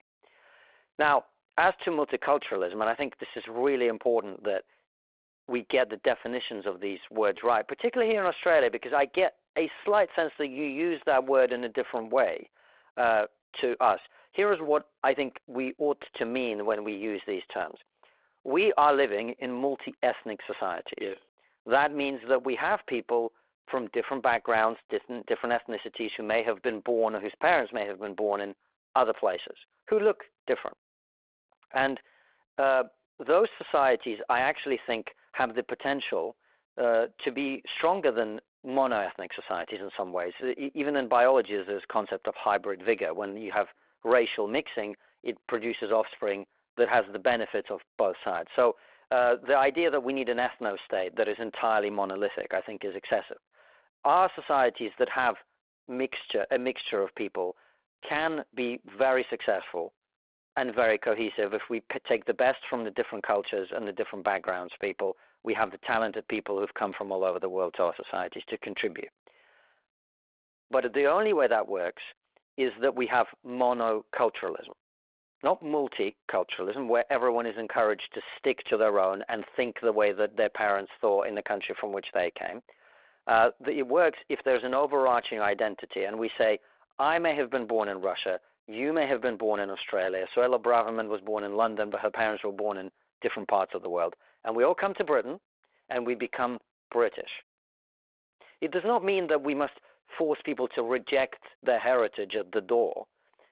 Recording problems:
phone-call audio

